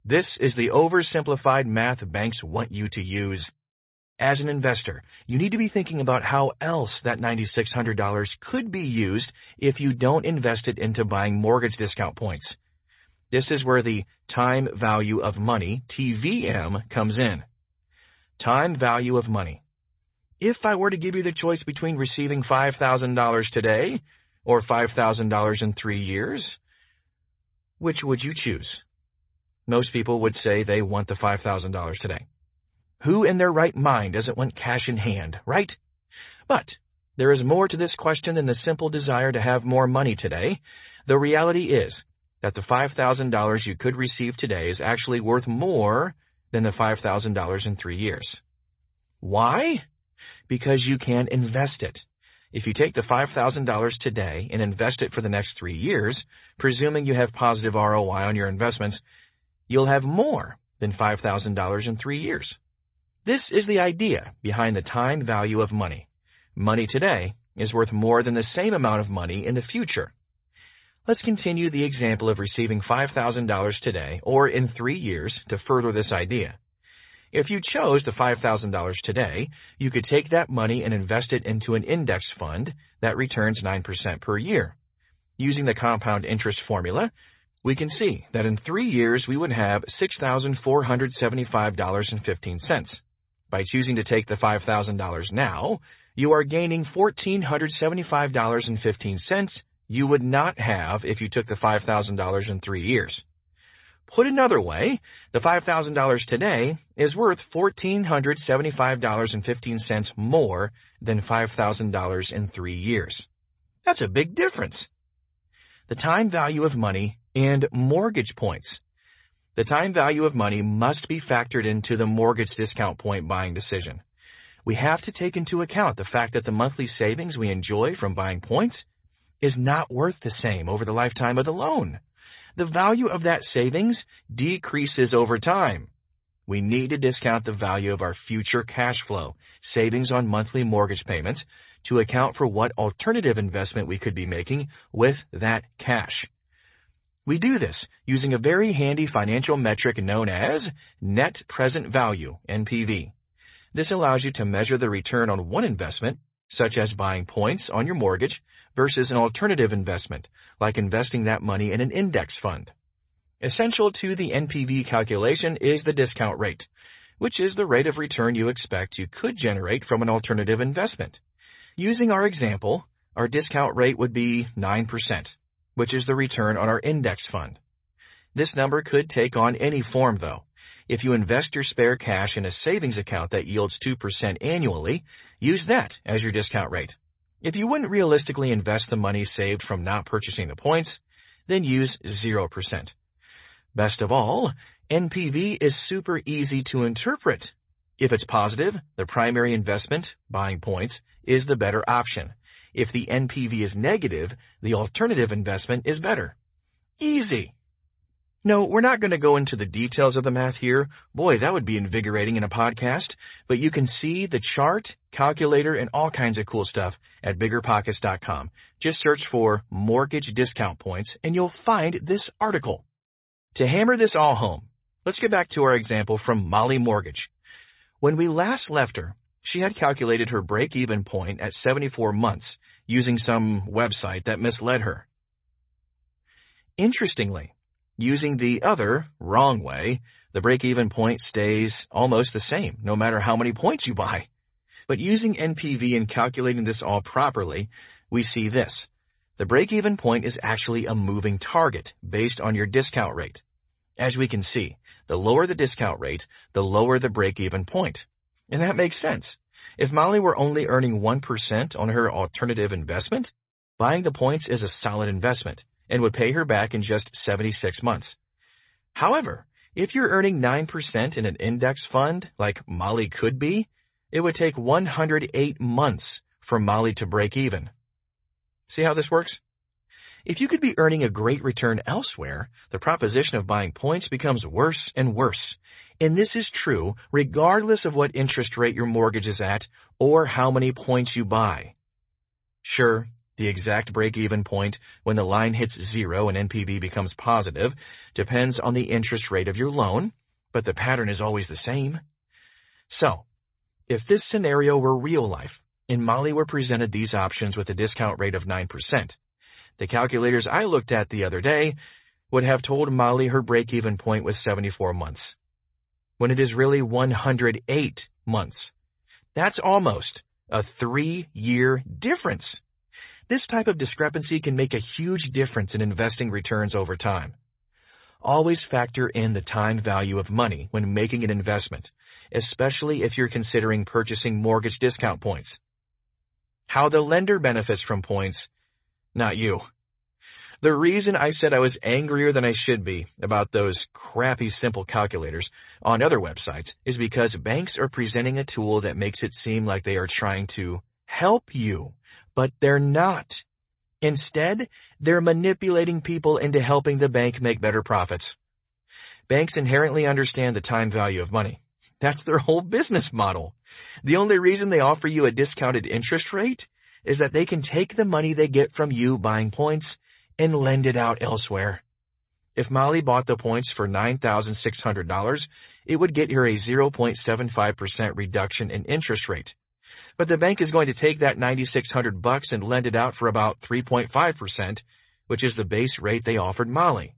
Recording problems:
high frequencies cut off; severe; nothing above 4 kHz
garbled, watery; slightly

